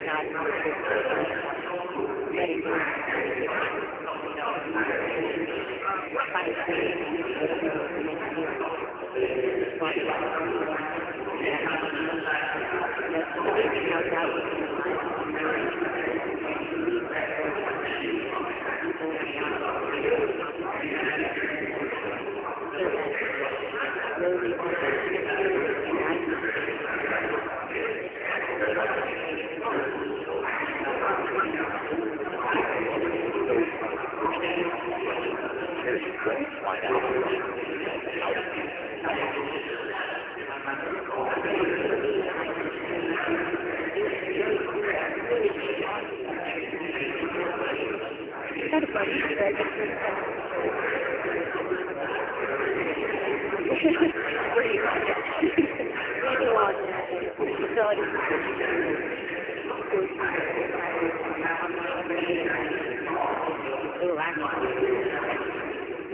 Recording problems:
phone-call audio; poor line; nothing above 3 kHz
chatter from many people; very loud; throughout; 3 dB above the speech

